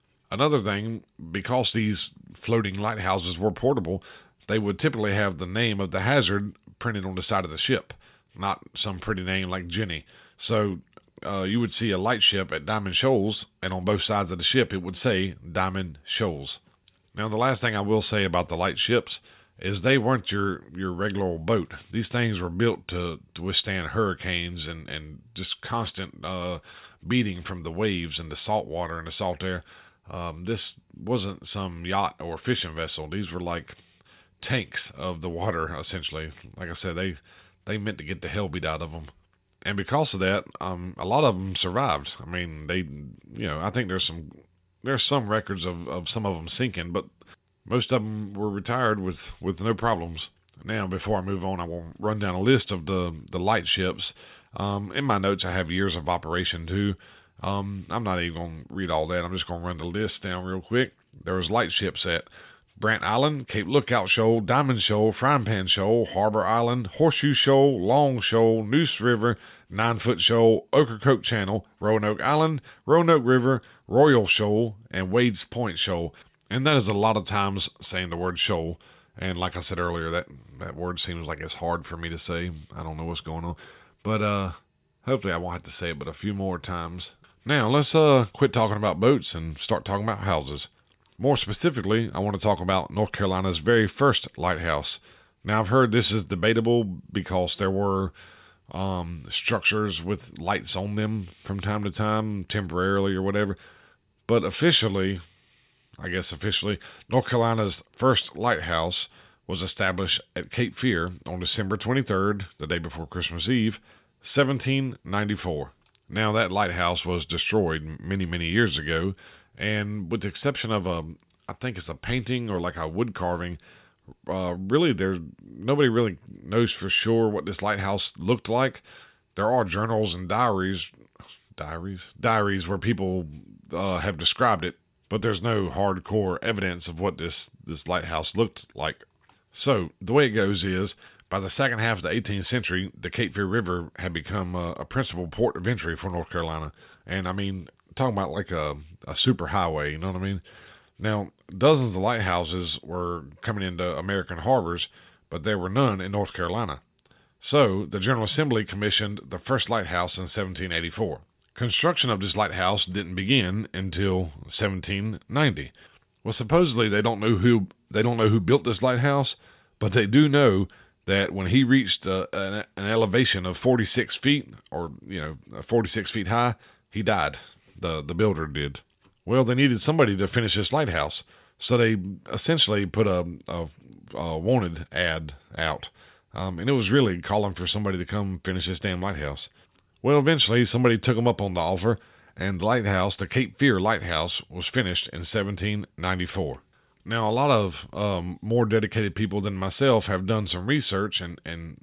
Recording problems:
high frequencies cut off; severe; nothing above 4 kHz

